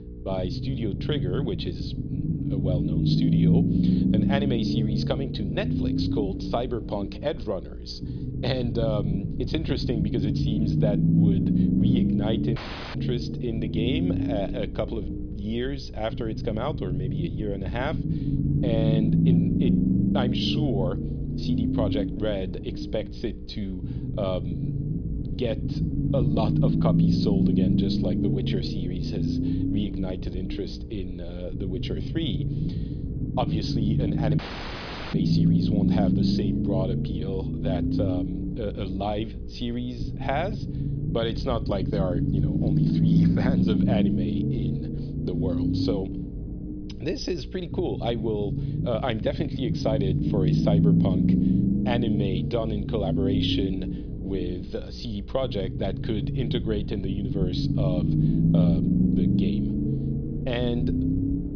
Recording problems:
high frequencies cut off; noticeable; nothing above 5.5 kHz
low rumble; loud; throughout; 1 dB below the speech
electrical hum; noticeable; throughout; 60 Hz, 15 dB below the speech
audio cutting out; at 13 s and at 34 s for 1 s

